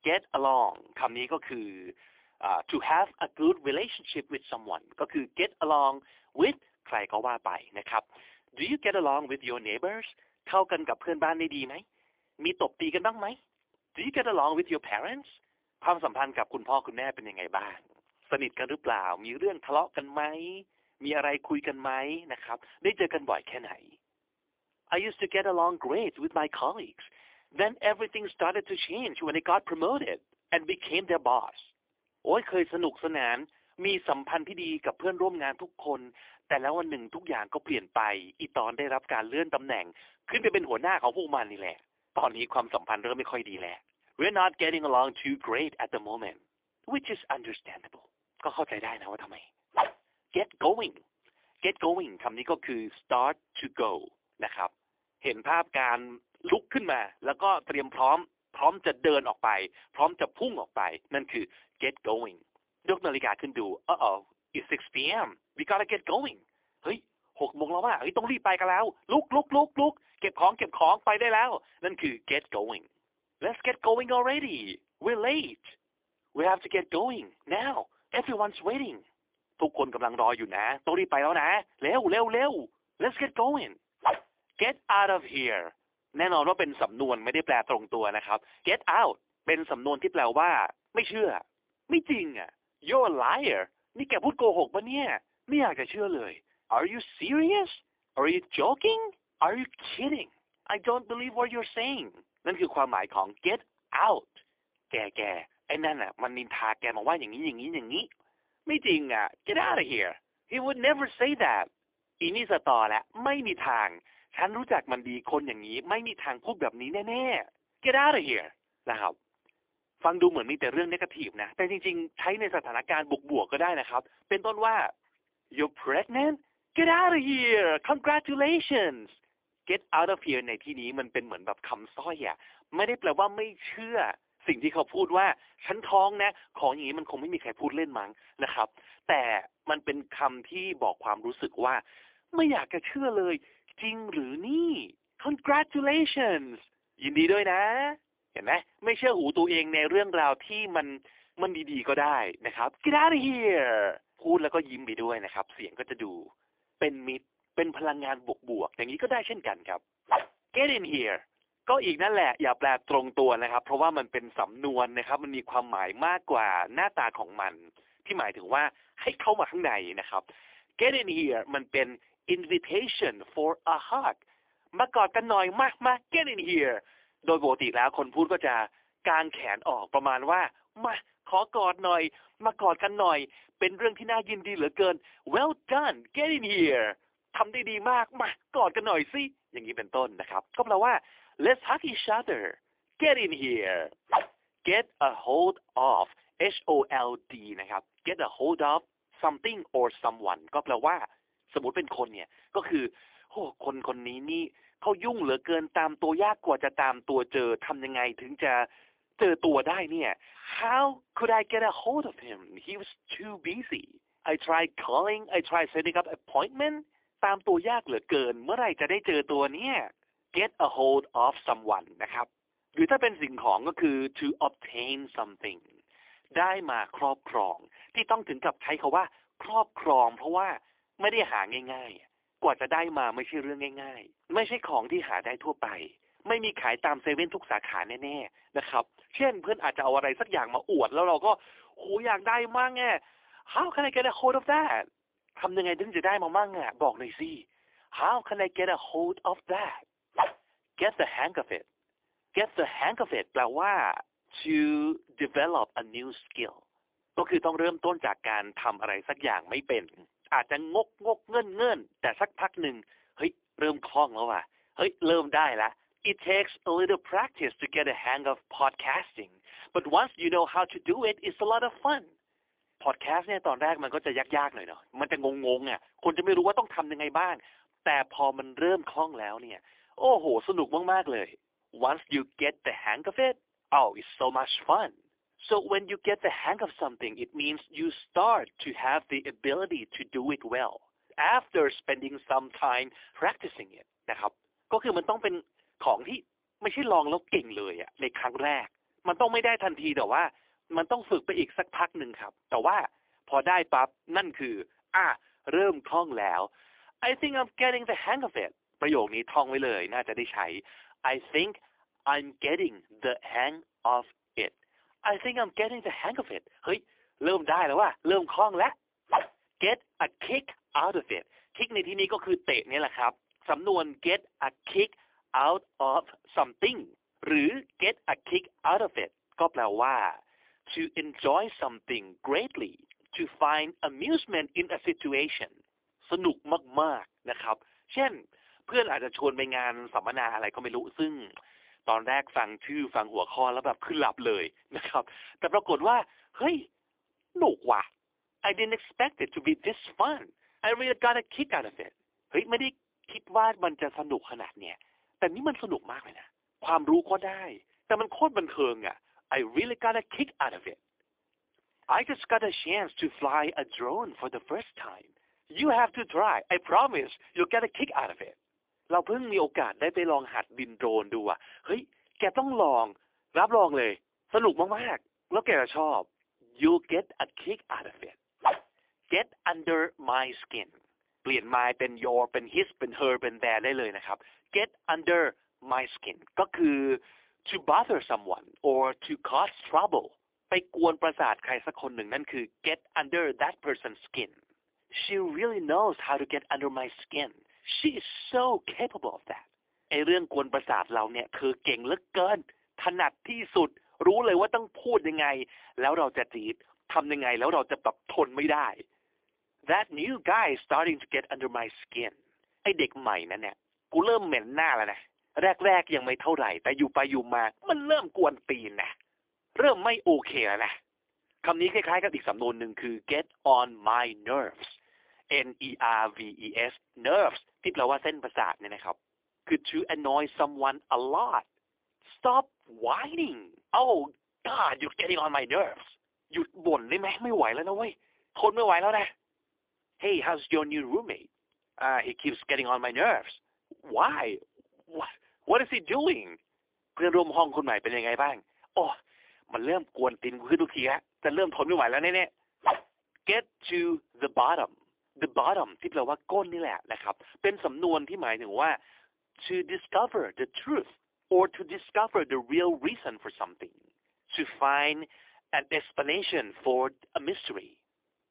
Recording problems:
phone-call audio; poor line; nothing above 3.5 kHz

